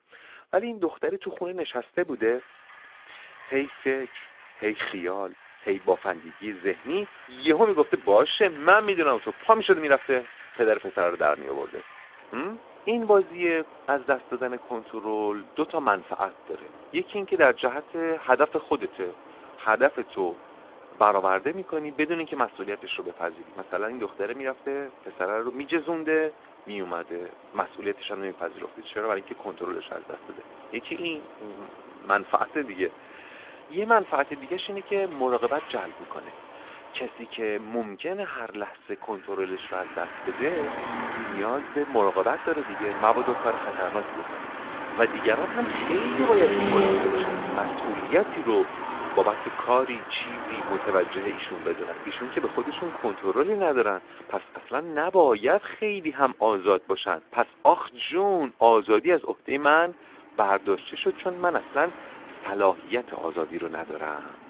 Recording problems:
phone-call audio; nothing above 3.5 kHz
traffic noise; loud; throughout; 9 dB below the speech

